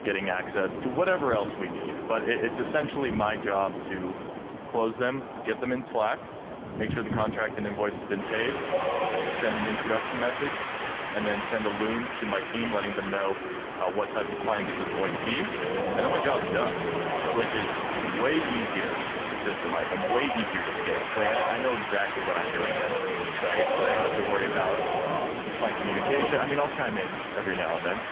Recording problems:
phone-call audio; poor line; nothing above 3.5 kHz
wind in the background; loud; throughout; 2 dB below the speech

